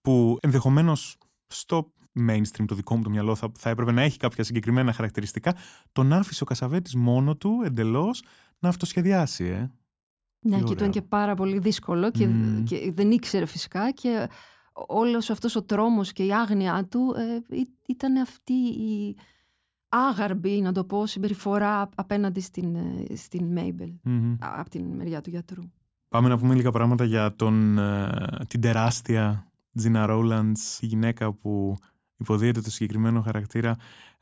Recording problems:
high frequencies cut off; noticeable; nothing above 8 kHz

